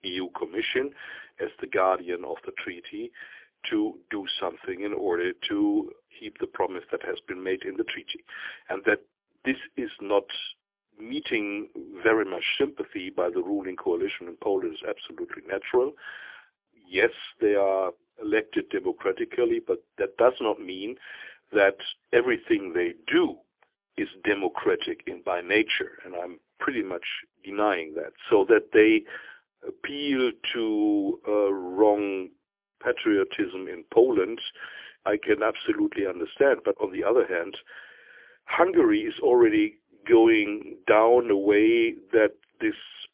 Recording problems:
phone-call audio; poor line; nothing above 3.5 kHz

